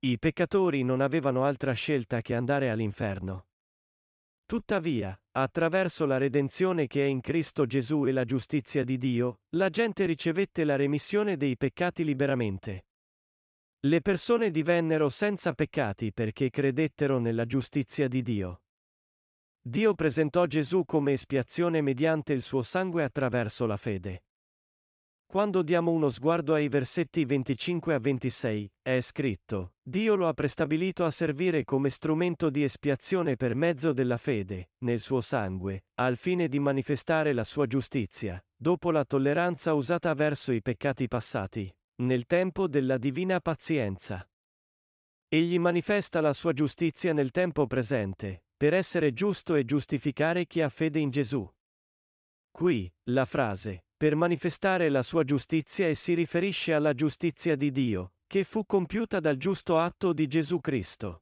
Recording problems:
high frequencies cut off; severe; nothing above 4 kHz

